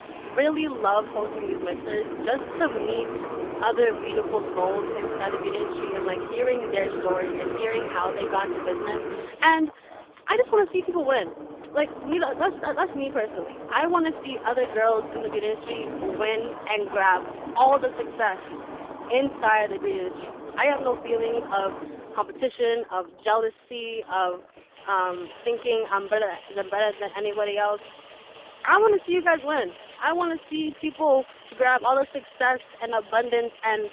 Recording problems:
phone-call audio; poor line; nothing above 3.5 kHz
traffic noise; loud; throughout; 10 dB below the speech

